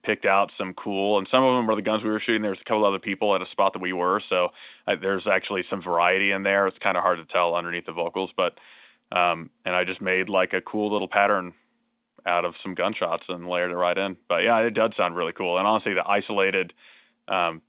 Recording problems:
phone-call audio; nothing above 3 kHz

